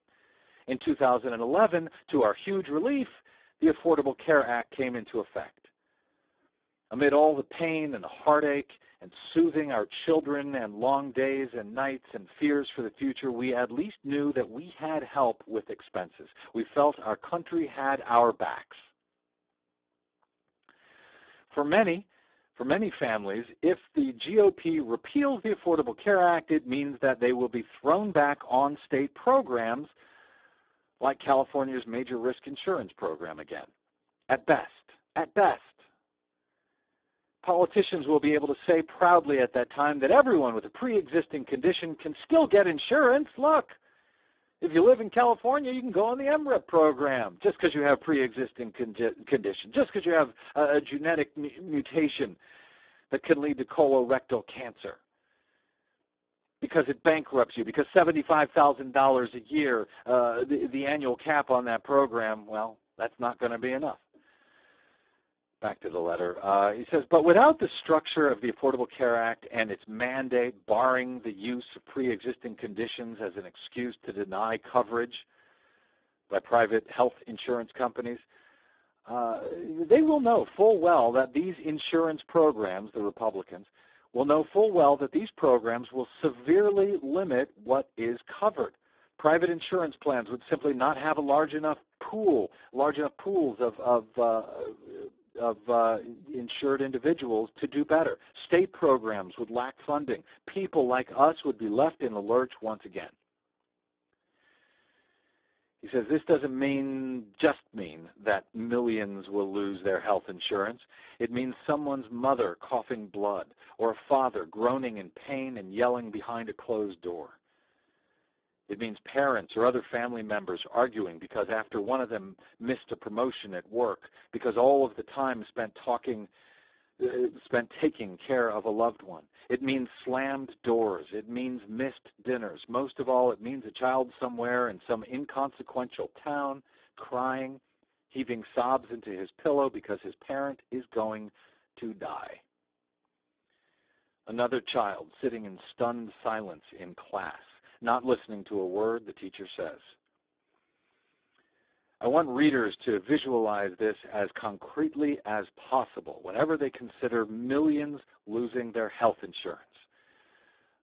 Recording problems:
phone-call audio; poor line

